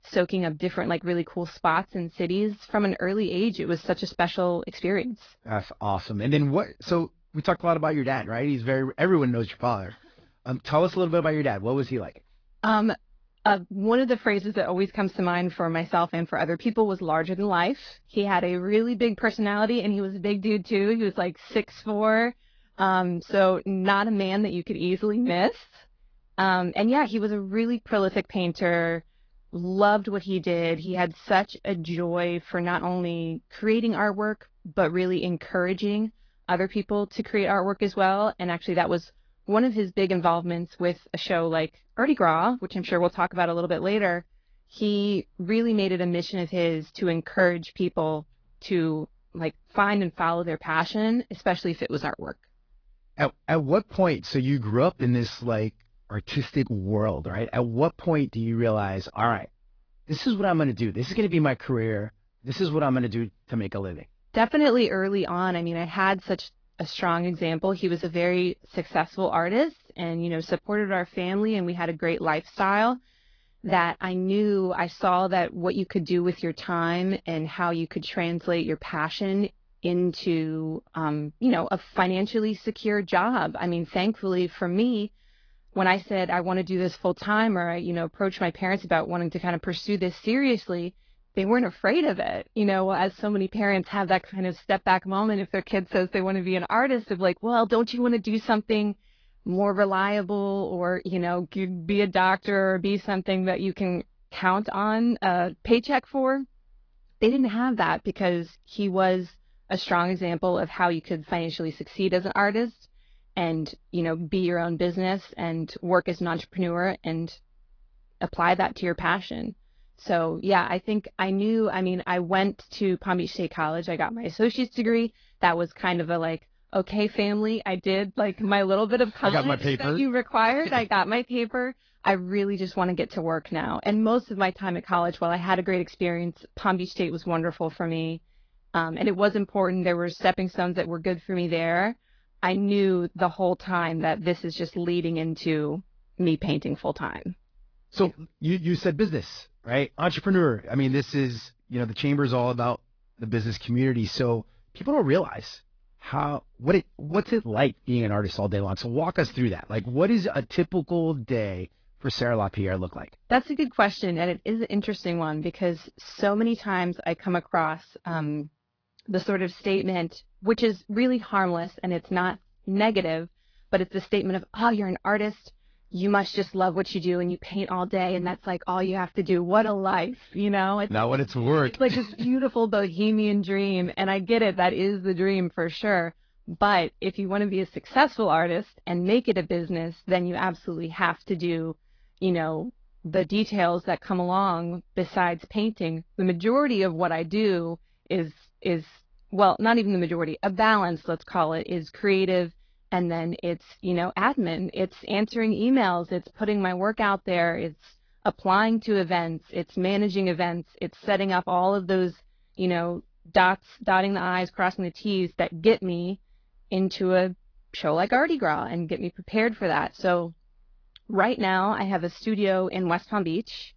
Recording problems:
high frequencies cut off; noticeable; nothing above 5.5 kHz
garbled, watery; slightly

